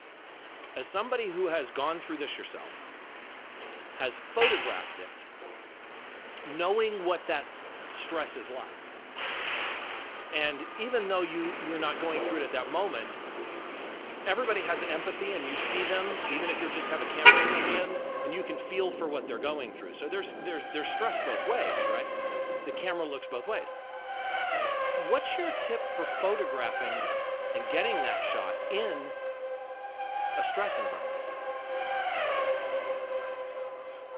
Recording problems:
phone-call audio
traffic noise; very loud; throughout; 2 dB above the speech
wind noise on the microphone; occasional gusts; from 11 to 23 s; 15 dB below the speech

